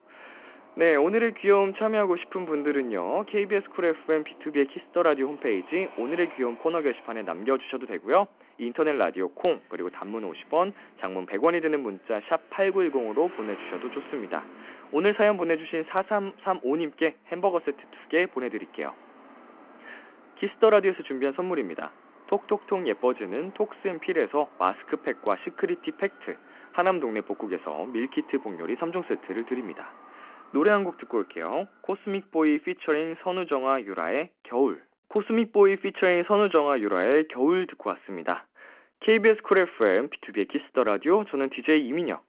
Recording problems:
phone-call audio
traffic noise; faint; until 31 s; 25 dB below the speech

